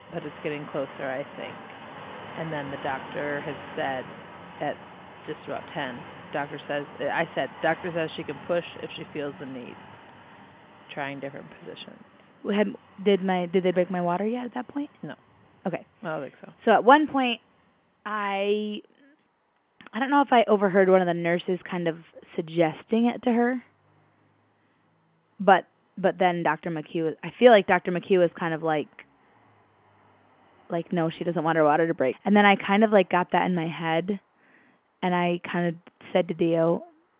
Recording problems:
phone-call audio
traffic noise; noticeable; throughout; 20 dB below the speech

